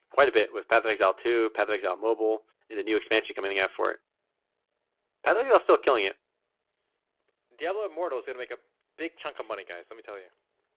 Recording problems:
phone-call audio

